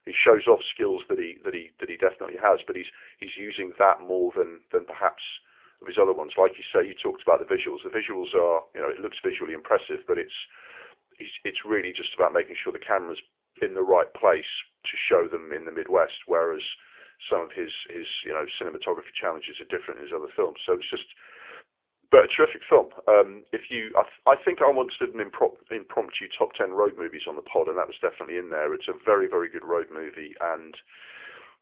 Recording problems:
phone-call audio; nothing above 3.5 kHz

